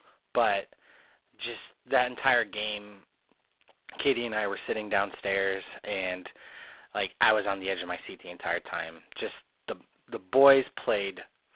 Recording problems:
phone-call audio; poor line; nothing above 3.5 kHz

